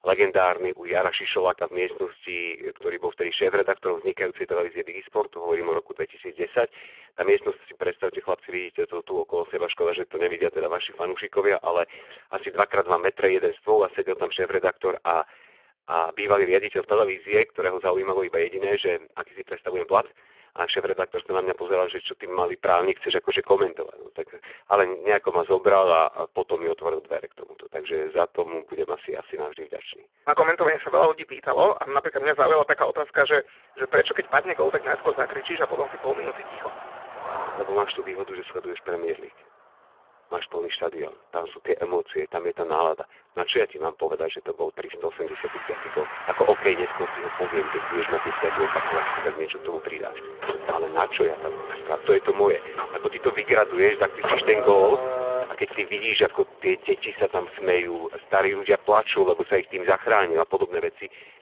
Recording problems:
phone-call audio; poor line
traffic noise; loud; from 34 s on; 8 dB below the speech

